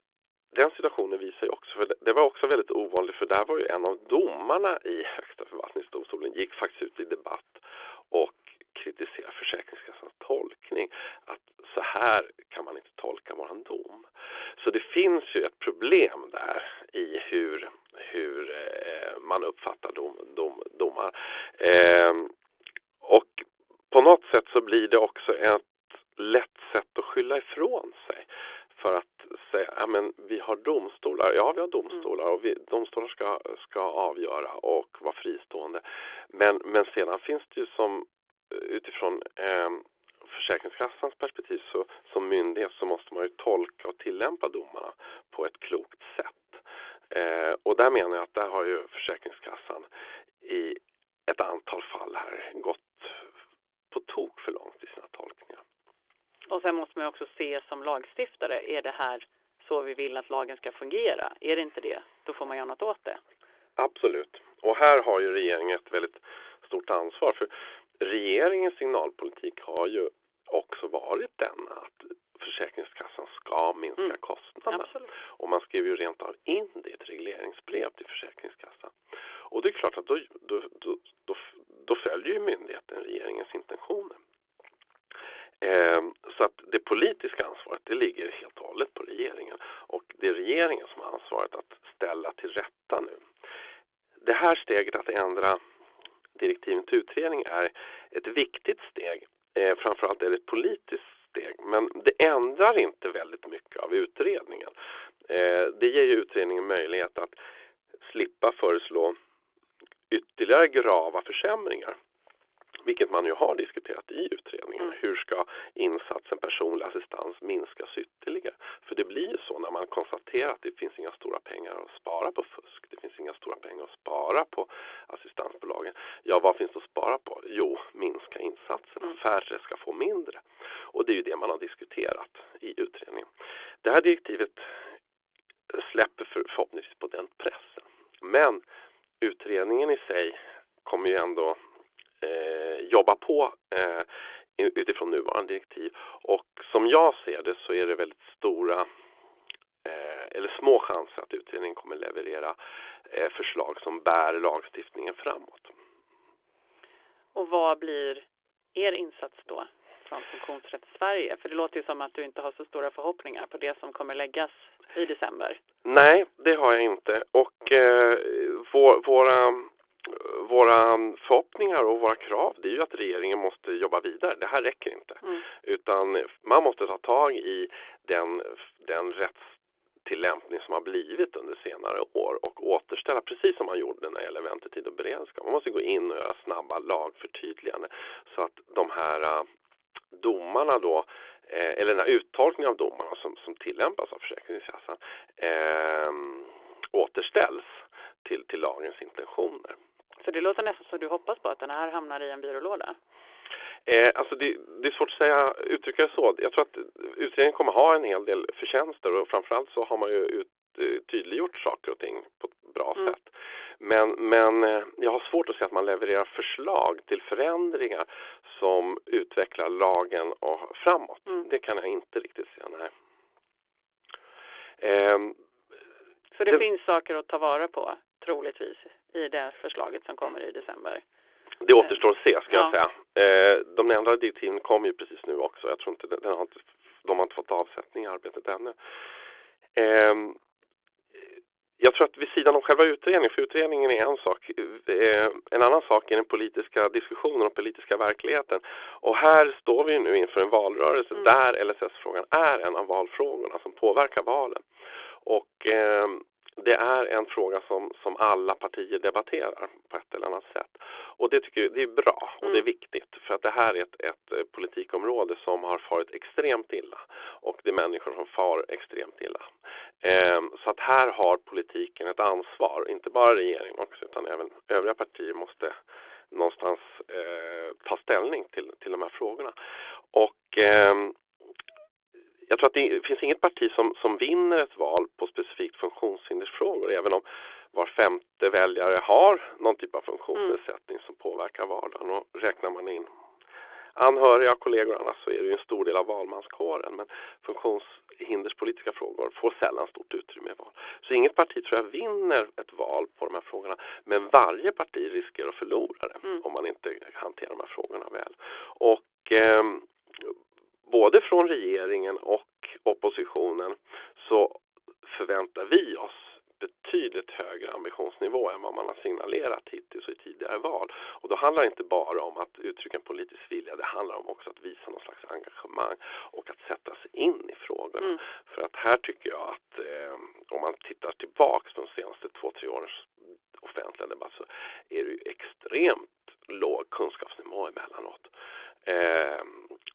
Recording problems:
phone-call audio; nothing above 3.5 kHz

